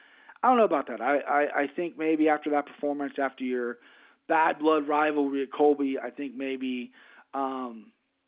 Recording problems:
phone-call audio

